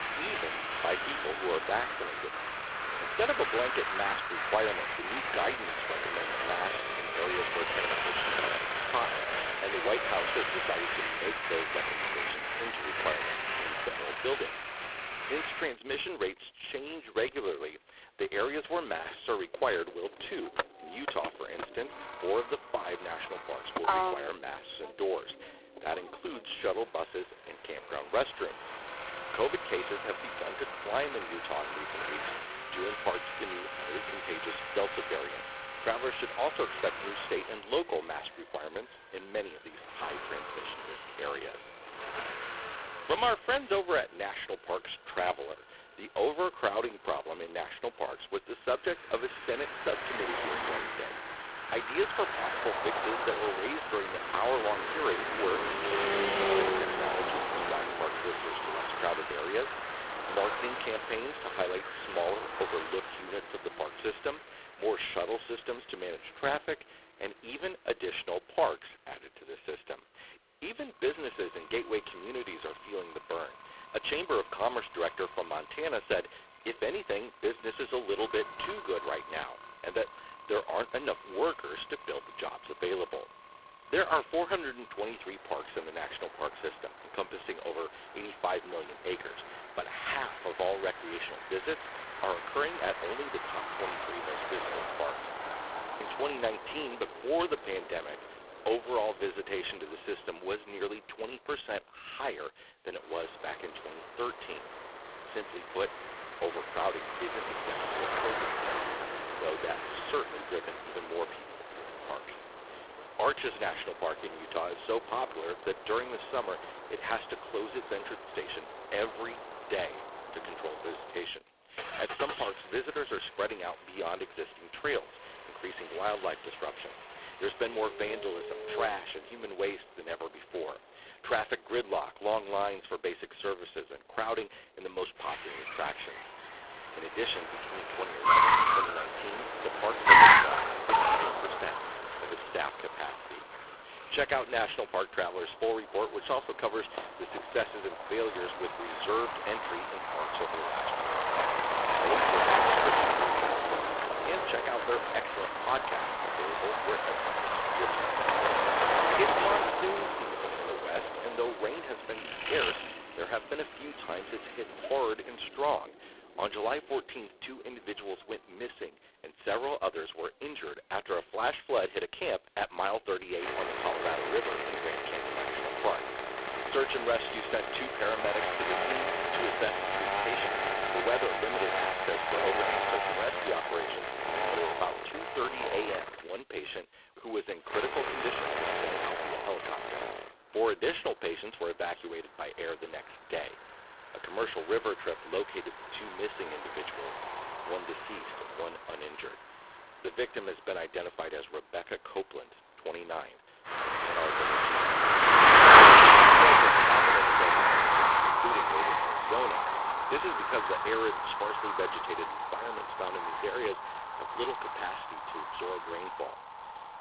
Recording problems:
phone-call audio; poor line; nothing above 4 kHz
traffic noise; very loud; throughout; 8 dB above the speech

